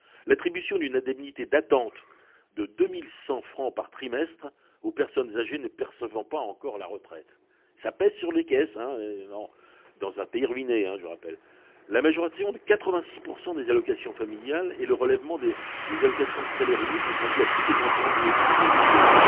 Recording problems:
phone-call audio; poor line; nothing above 3 kHz
traffic noise; very loud; throughout; 6 dB above the speech

